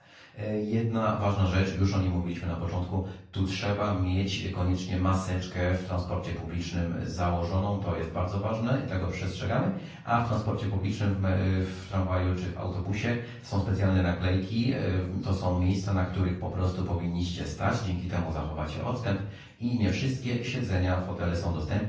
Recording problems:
off-mic speech; far
room echo; slight; dies away in 0.5 s
garbled, watery; slightly
high frequencies cut off; slight; nothing above 8 kHz

